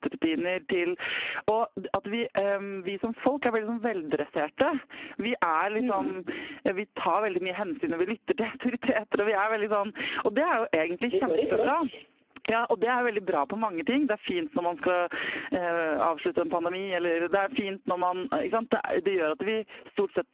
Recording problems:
phone-call audio; poor line
squashed, flat; heavily

